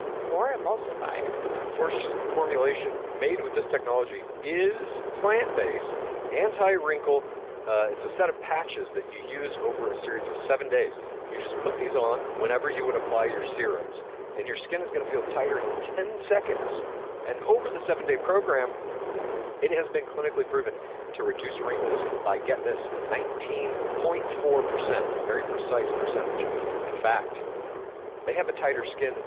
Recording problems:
phone-call audio; nothing above 3.5 kHz
wind noise on the microphone; heavy; 5 dB below the speech

